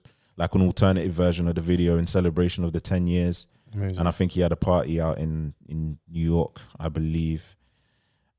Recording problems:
high frequencies cut off; severe; nothing above 4 kHz

